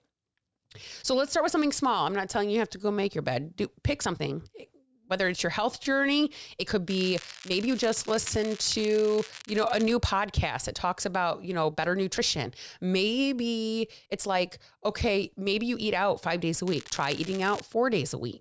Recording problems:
high frequencies cut off; noticeable; nothing above 8 kHz
crackling; noticeable; from 7 to 10 s and at 17 s; 15 dB below the speech
uneven, jittery; strongly; from 0.5 to 18 s

